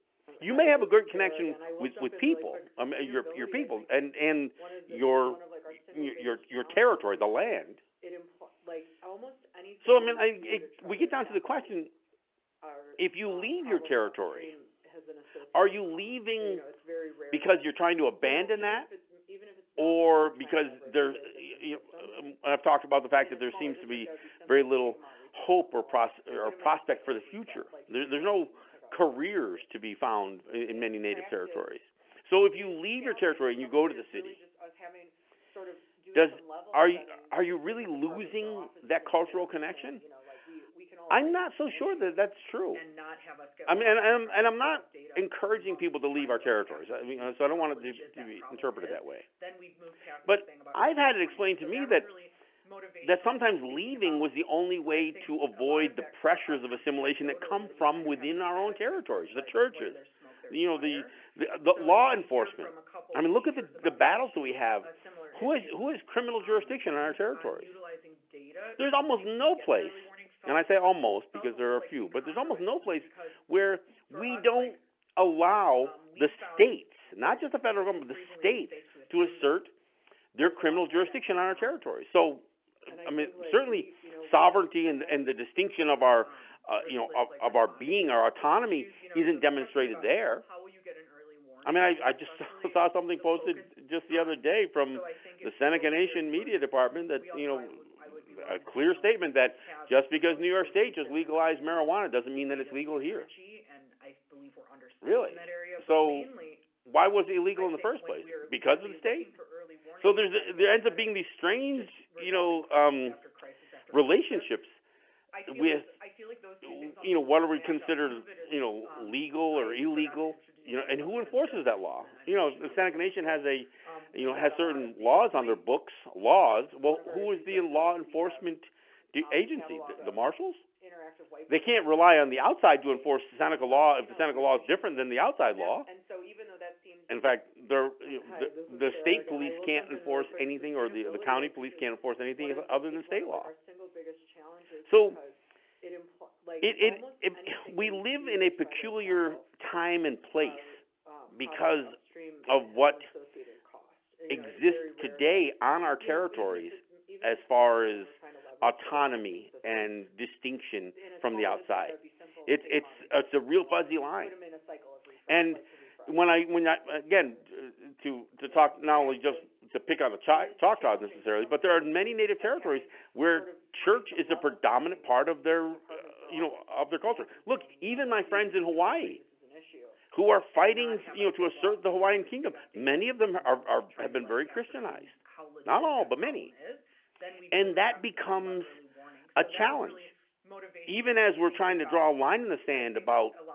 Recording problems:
phone-call audio
voice in the background; noticeable; throughout; 20 dB below the speech

